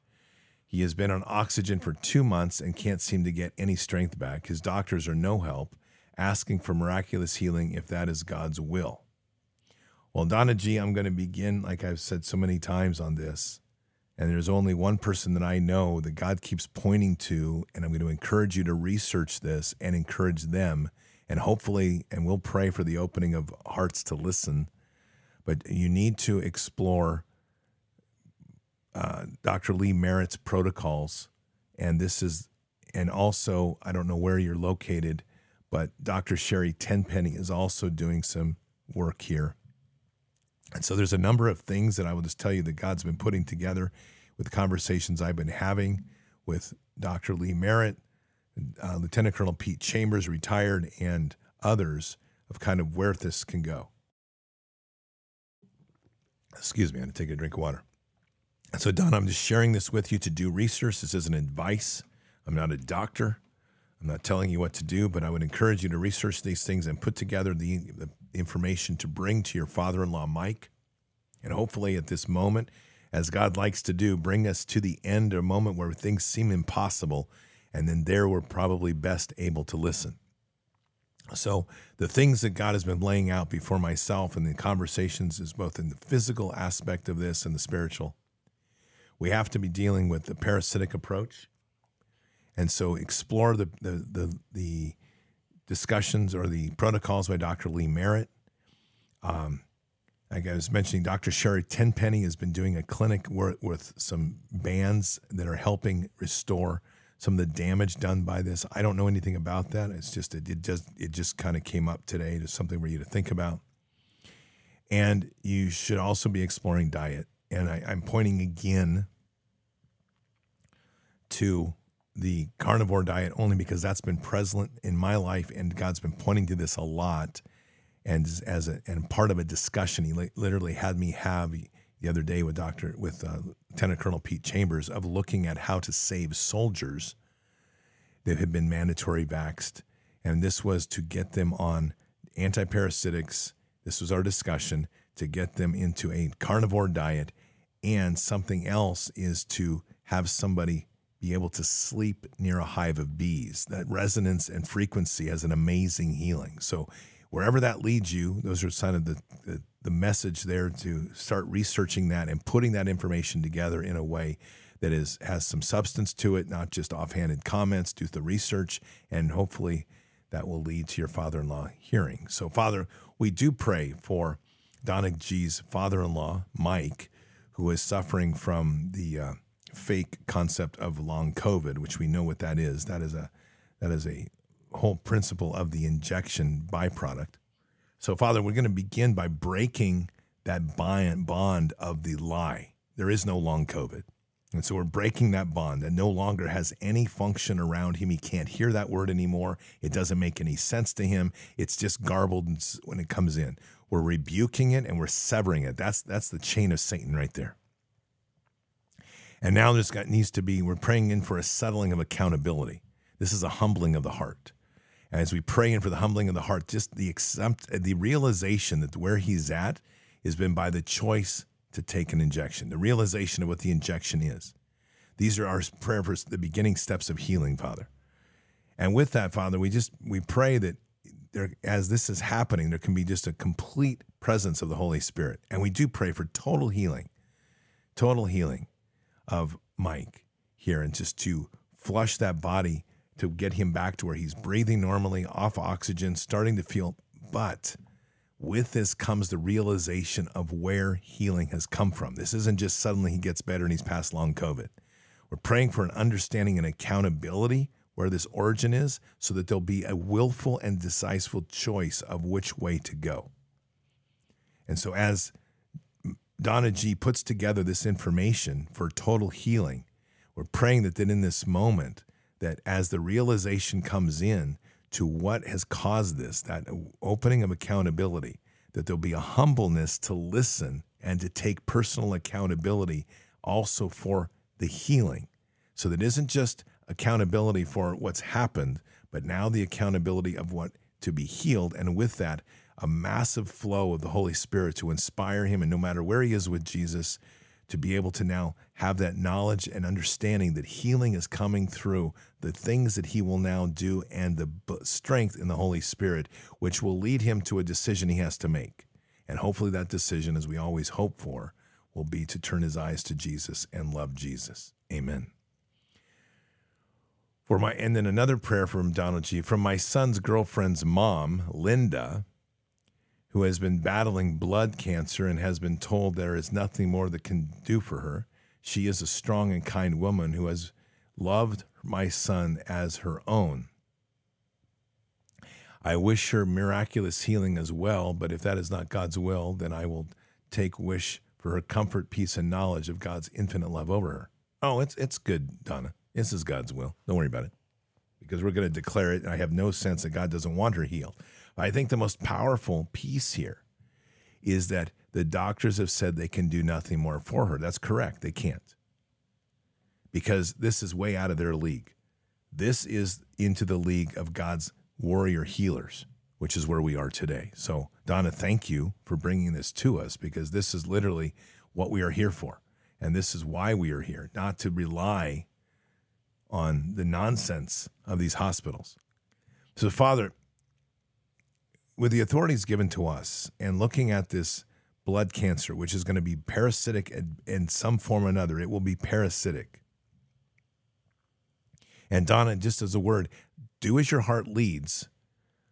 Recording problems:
high frequencies cut off; noticeable; nothing above 8 kHz

